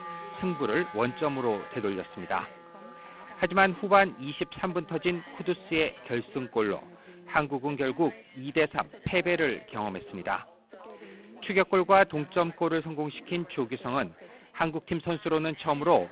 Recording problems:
phone-call audio; poor line; nothing above 4 kHz
background music; noticeable; throughout; 20 dB below the speech
background chatter; faint; throughout; 4 voices, 20 dB below the speech

